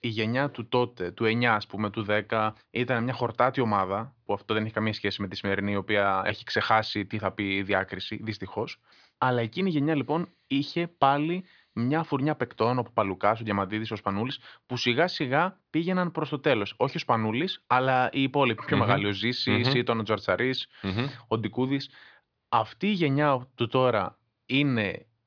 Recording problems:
high frequencies cut off; noticeable; nothing above 5.5 kHz

